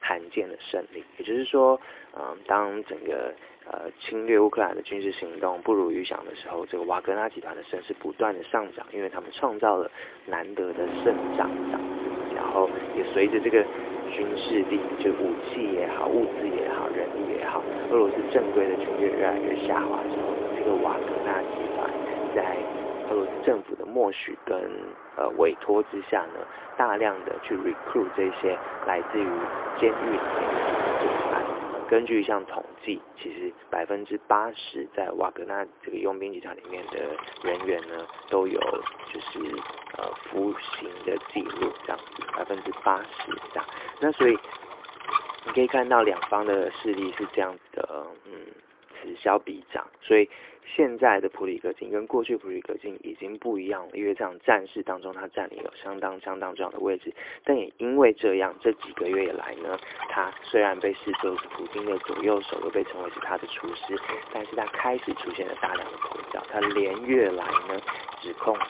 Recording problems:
phone-call audio; poor line
traffic noise; loud; throughout; 5 dB below the speech

